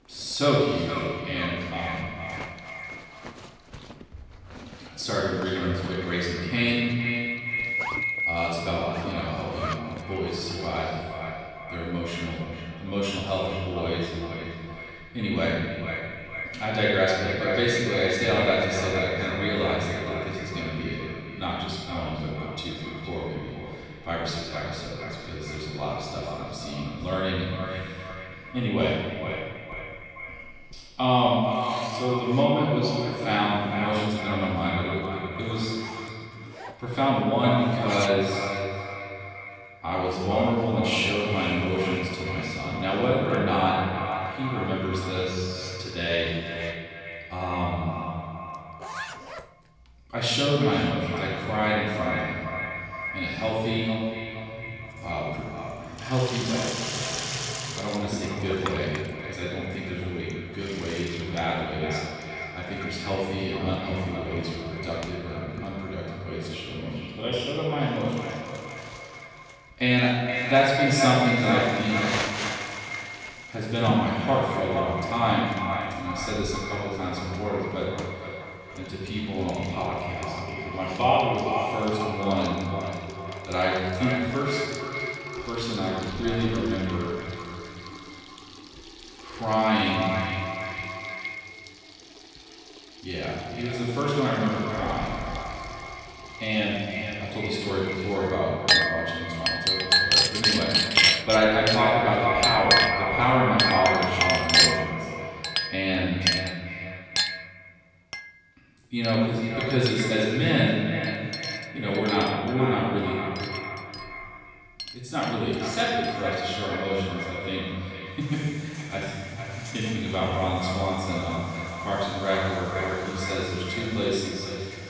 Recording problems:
echo of what is said; strong; throughout; 460 ms later, 6 dB below the speech
room echo; strong; dies away in 1.6 s
off-mic speech; far
high frequencies cut off; noticeable; nothing above 8 kHz
household noises; loud; throughout; as loud as the speech

